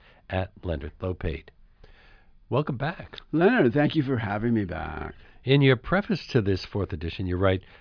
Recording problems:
high frequencies cut off; noticeable; nothing above 5.5 kHz

